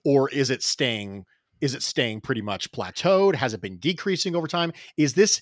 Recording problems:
high frequencies cut off; noticeable; nothing above 8 kHz

